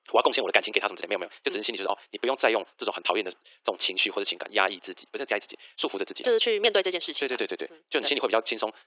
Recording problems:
thin; very; fading below 400 Hz
high frequencies cut off; severe; nothing above 4 kHz
wrong speed, natural pitch; too fast; 1.7 times normal speed

